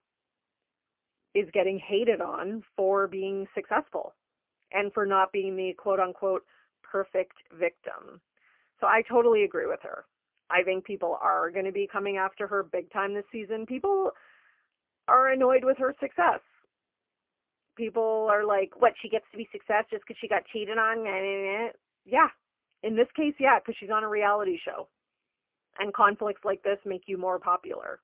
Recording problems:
phone-call audio; poor line; nothing above 3 kHz

